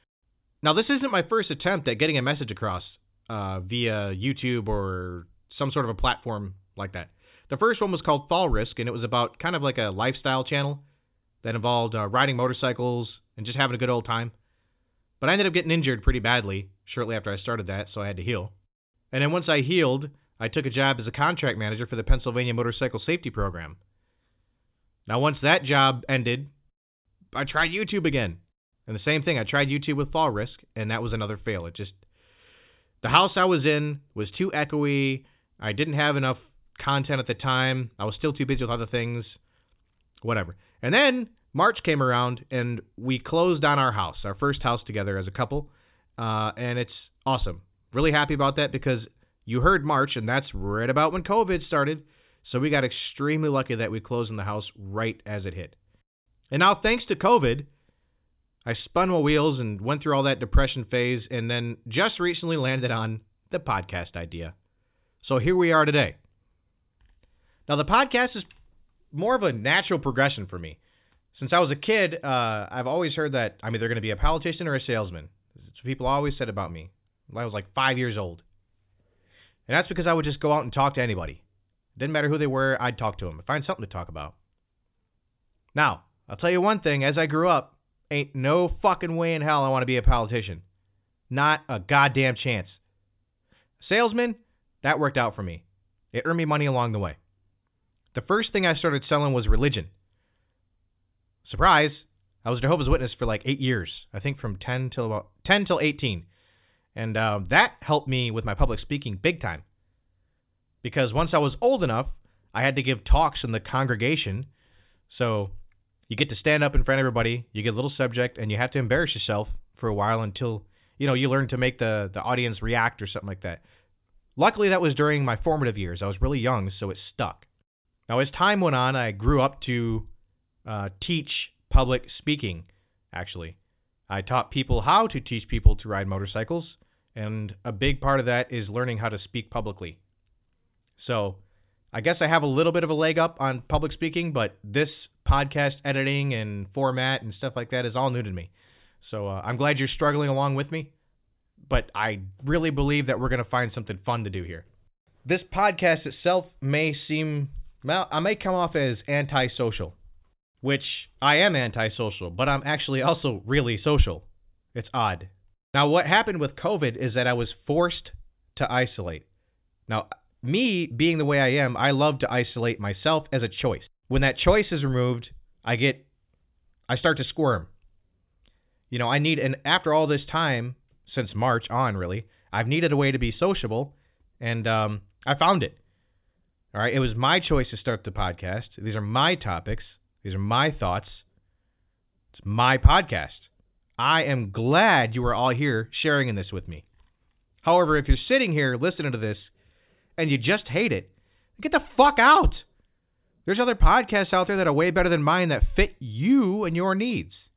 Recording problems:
high frequencies cut off; severe; nothing above 4 kHz

